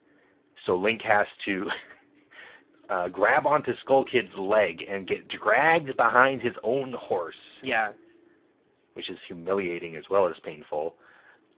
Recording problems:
phone-call audio; poor line

